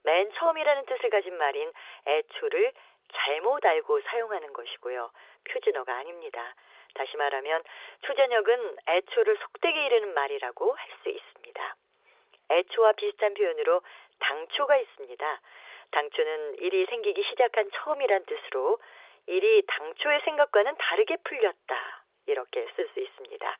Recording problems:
phone-call audio; nothing above 3.5 kHz

